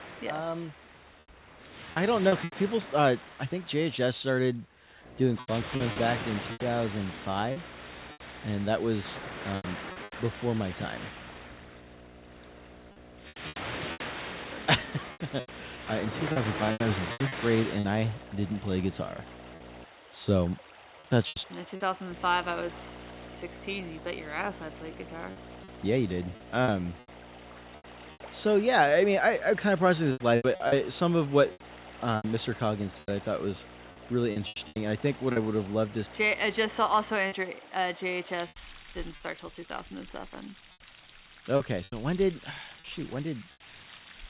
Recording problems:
high frequencies cut off; severe; nothing above 4 kHz
rain or running water; noticeable; throughout; 15 dB below the speech
electrical hum; faint; from 5 to 20 s and from 22 to 37 s; 60 Hz, 25 dB below the speech
choppy; very; 6% of the speech affected

